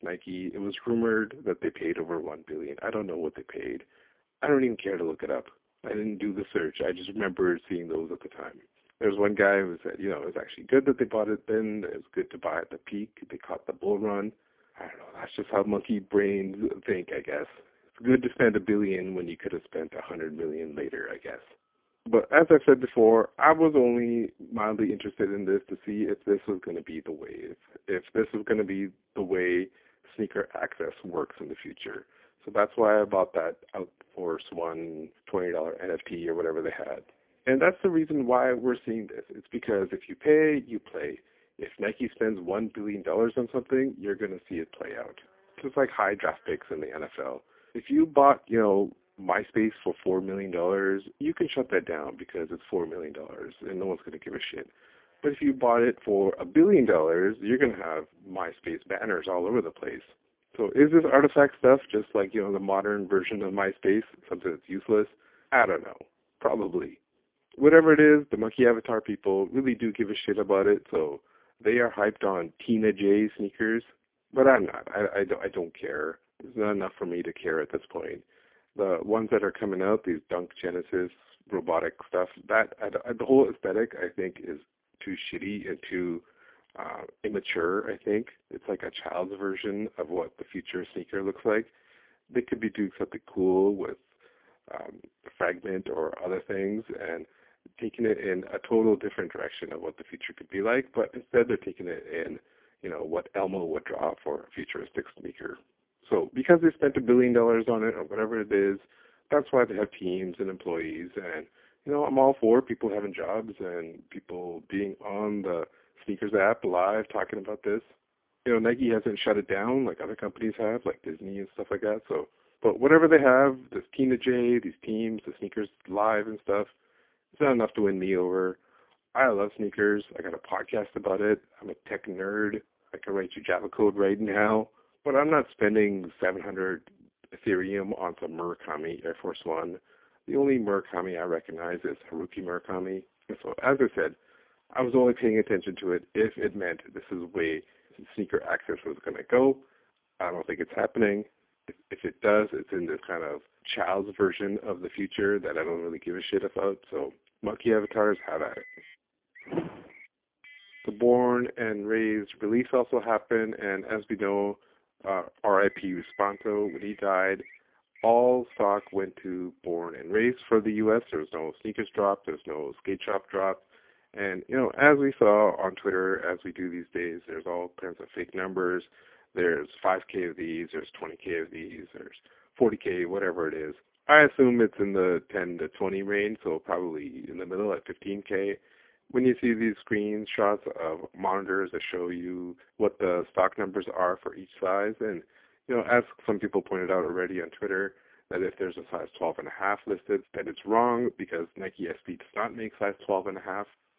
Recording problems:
phone-call audio; poor line; nothing above 3.5 kHz
traffic noise; faint; throughout; 30 dB below the speech

